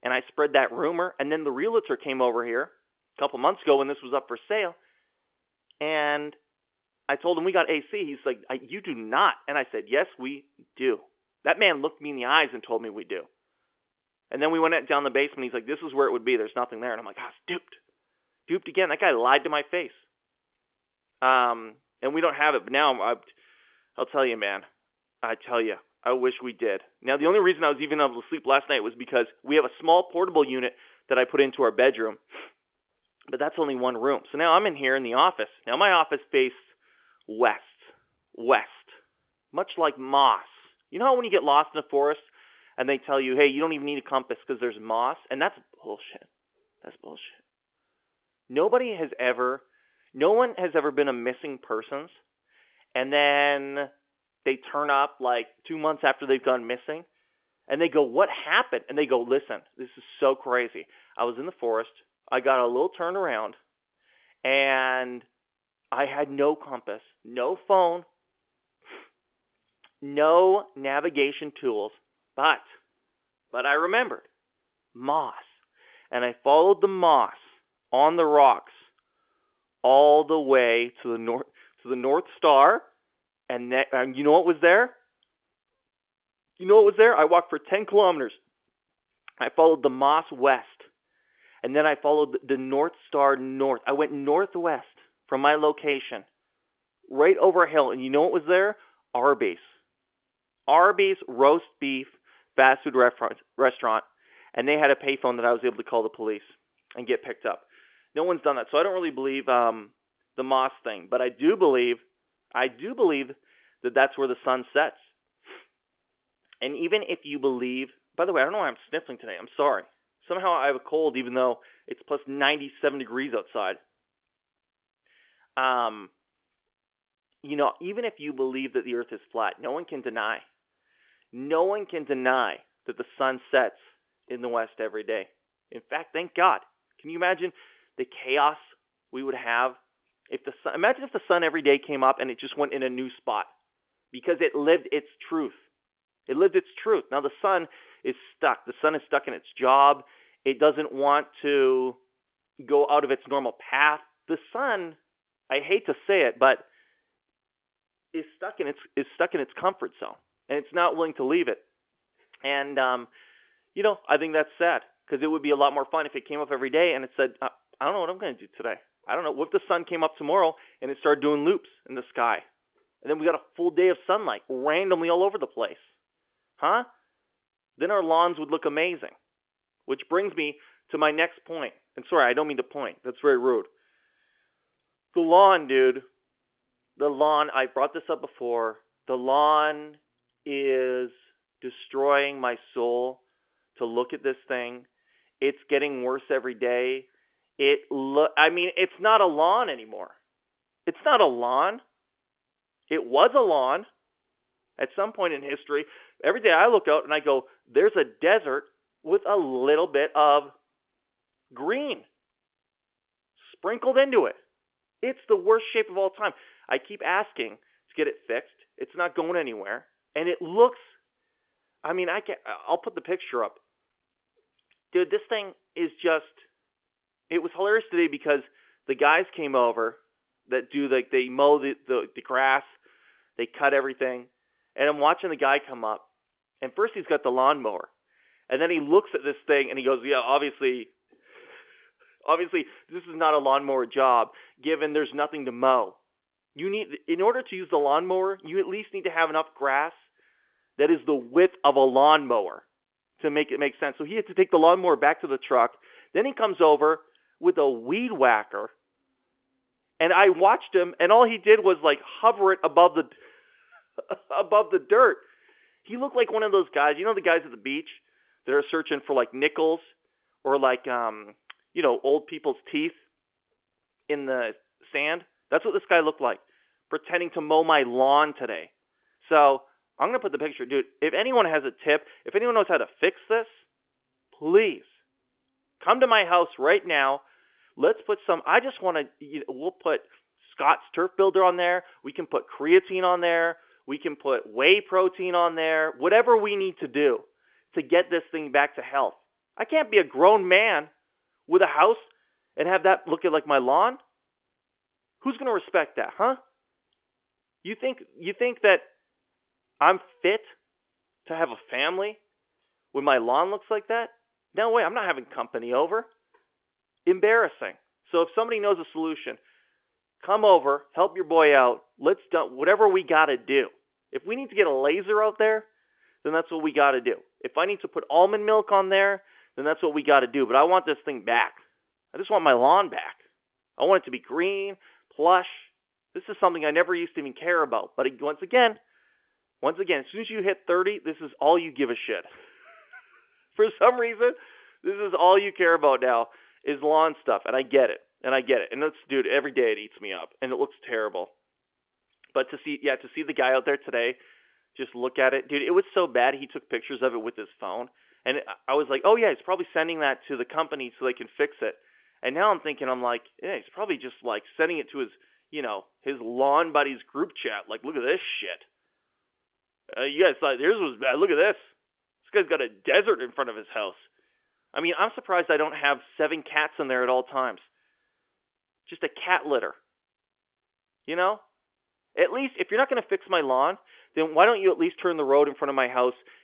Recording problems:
phone-call audio; nothing above 3.5 kHz

